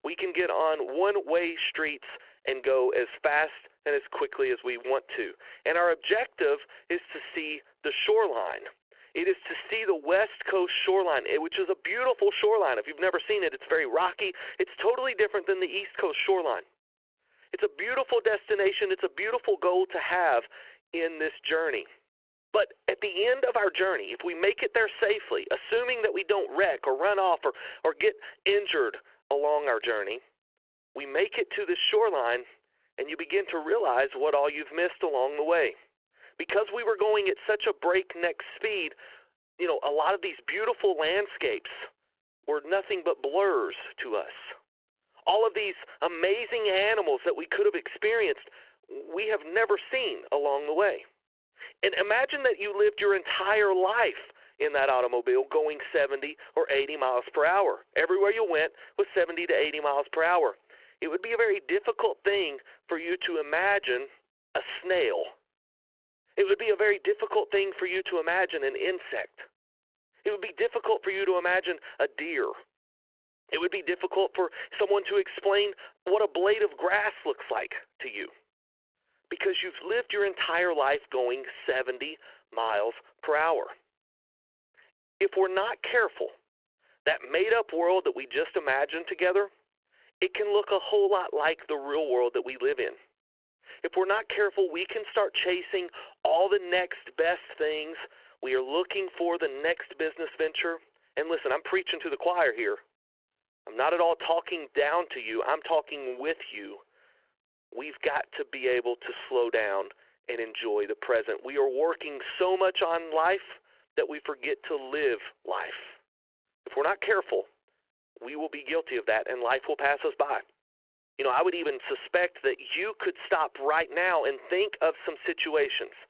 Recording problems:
phone-call audio

